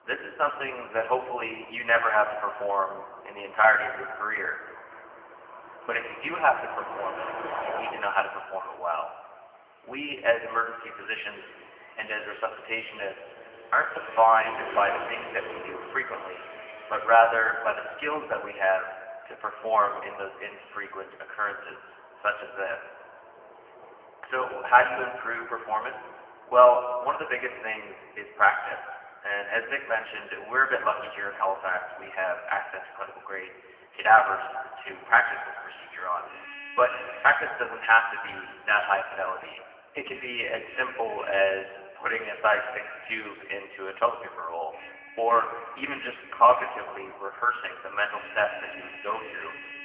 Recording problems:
phone-call audio; poor line; nothing above 3 kHz
off-mic speech; far
room echo; noticeable; dies away in 2 s
traffic noise; noticeable; throughout; 15 dB below the speech

